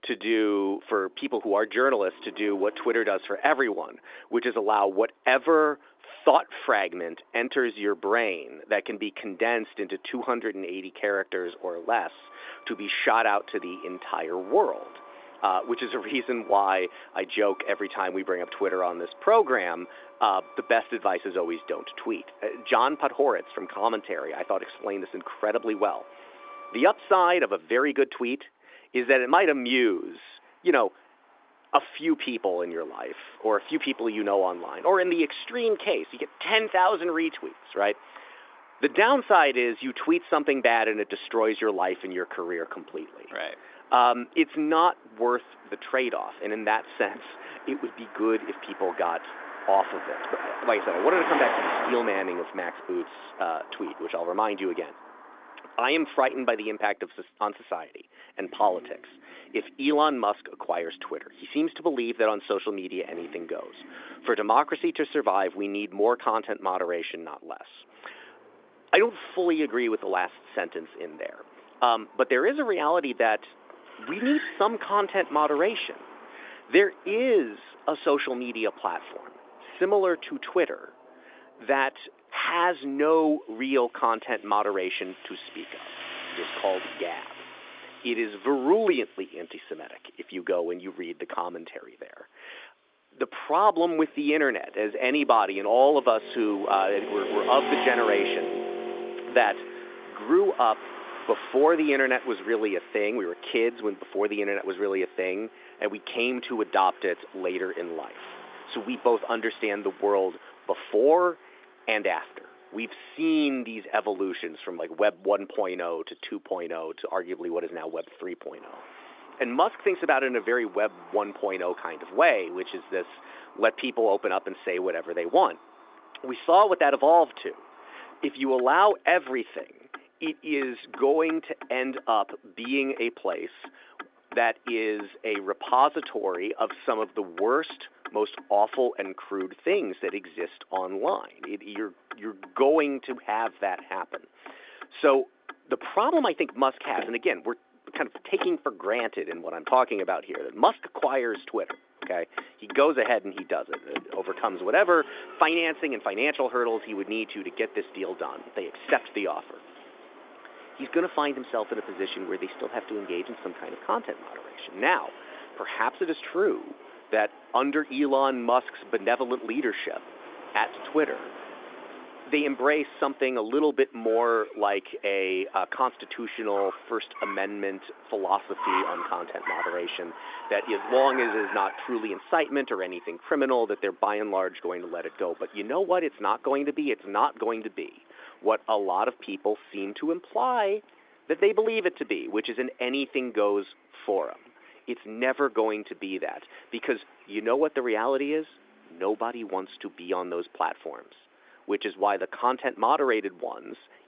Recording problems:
phone-call audio
traffic noise; noticeable; throughout; 15 dB below the speech

